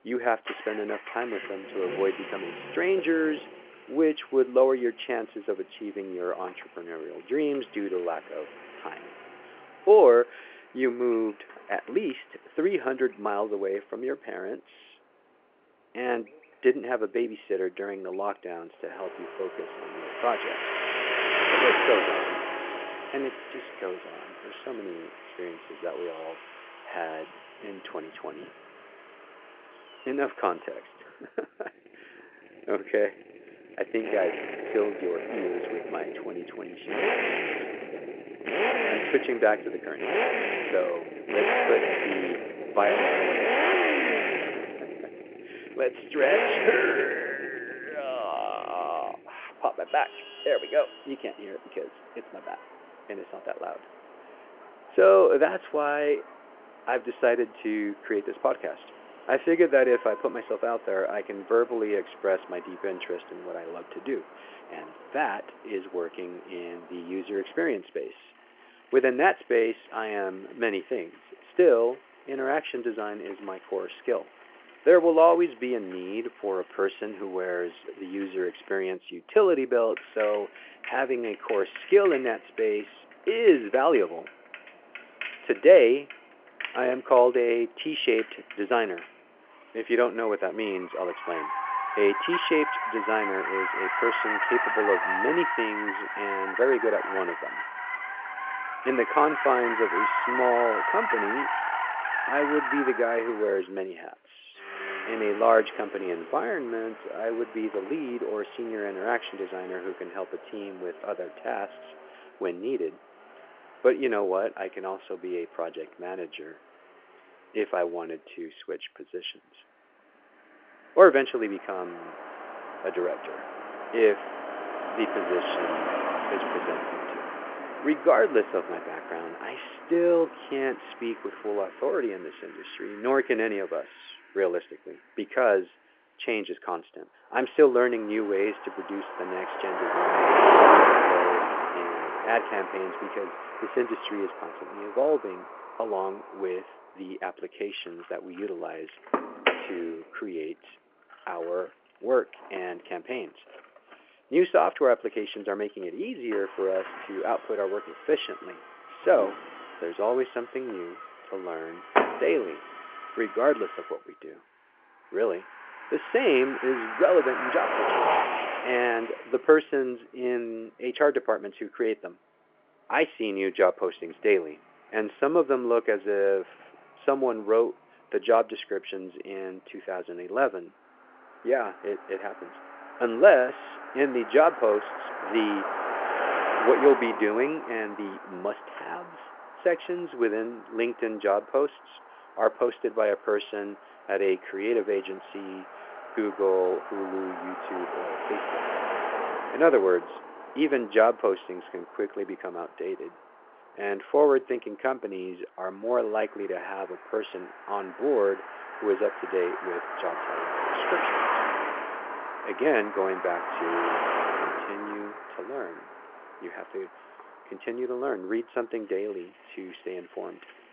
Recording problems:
phone-call audio
traffic noise; loud; throughout; 2 dB below the speech

